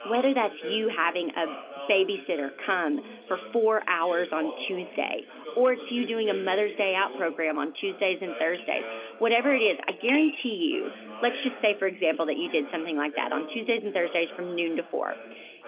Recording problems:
phone-call audio; nothing above 3.5 kHz
background chatter; noticeable; throughout; 2 voices, 15 dB below the speech
clattering dishes; noticeable; from 8.5 to 11 s; peak 5 dB below the speech

